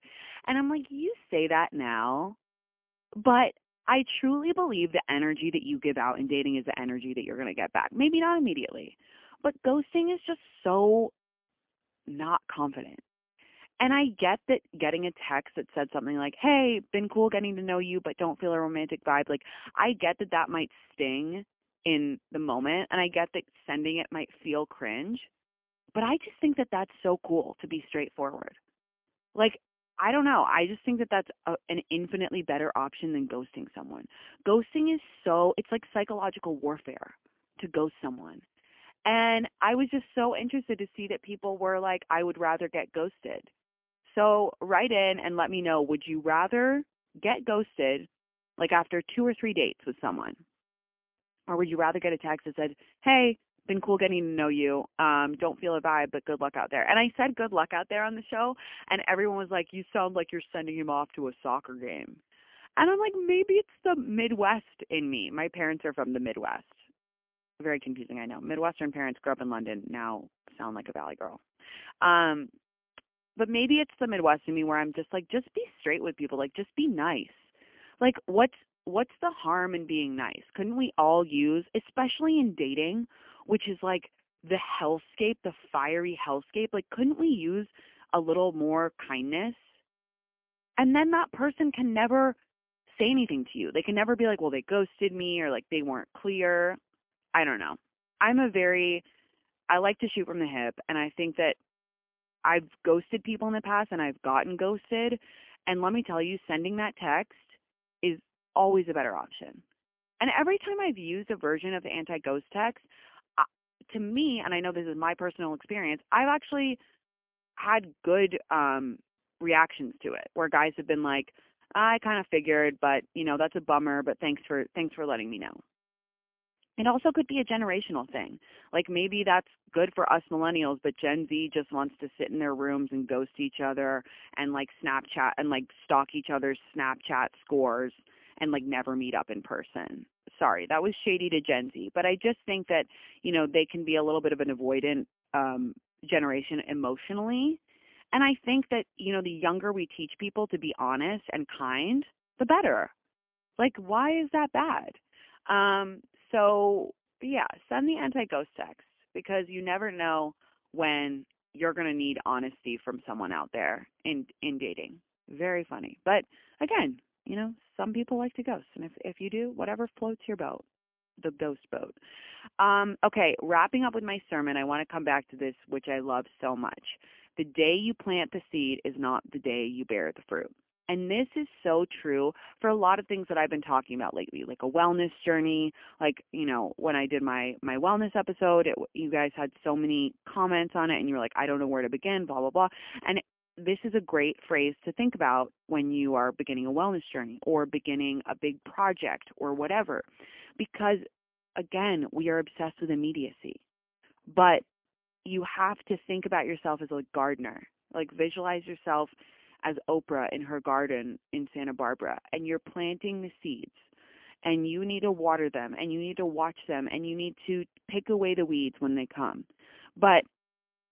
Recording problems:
phone-call audio; poor line; nothing above 3 kHz

